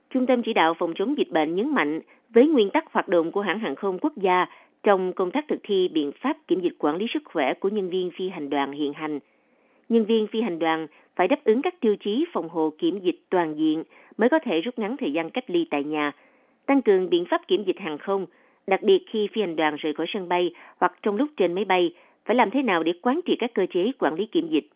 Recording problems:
phone-call audio; nothing above 3.5 kHz

